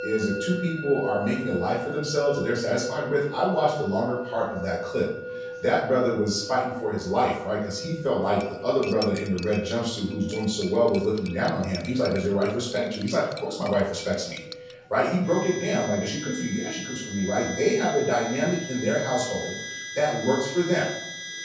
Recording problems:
off-mic speech; far
room echo; noticeable; dies away in 0.6 s
high frequencies cut off; noticeable; nothing above 8 kHz
background music; noticeable; throughout; 10 dB below the speech
chatter from many people; faint; throughout; 30 dB below the speech
clattering dishes; noticeable; from 8.5 to 15 s; peak 8 dB below the speech

